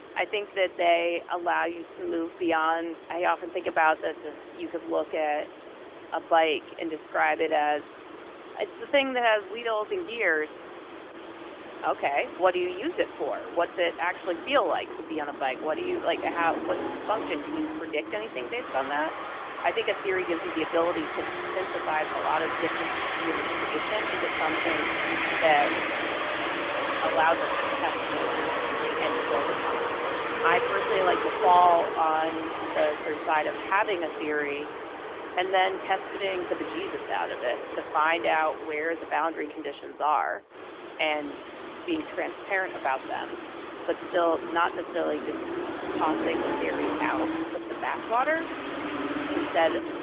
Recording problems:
phone-call audio; nothing above 3 kHz
traffic noise; loud; throughout; 4 dB below the speech

